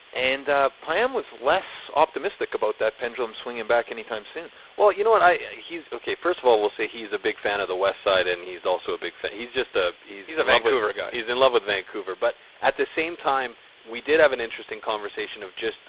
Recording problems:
phone-call audio; poor line
hiss; faint; throughout; 25 dB below the speech

